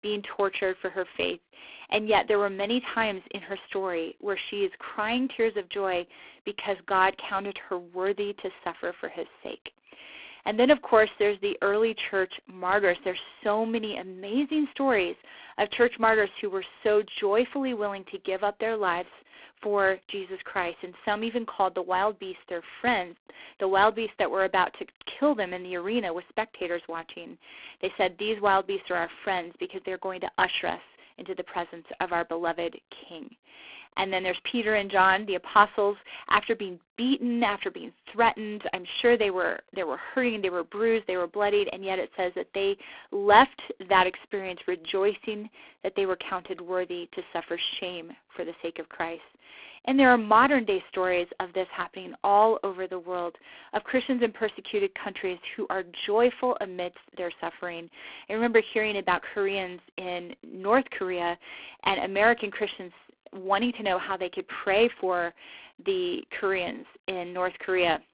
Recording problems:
phone-call audio; poor line

